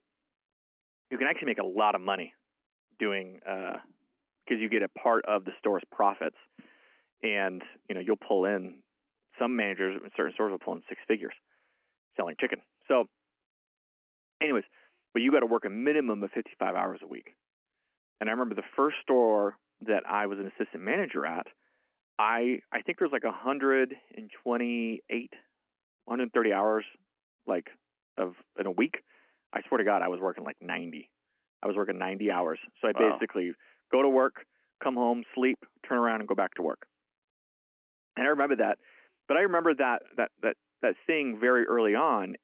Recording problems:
phone-call audio

